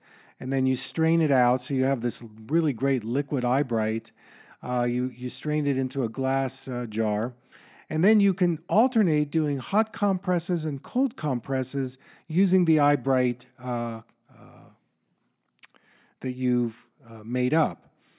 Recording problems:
high frequencies cut off; severe; nothing above 4 kHz

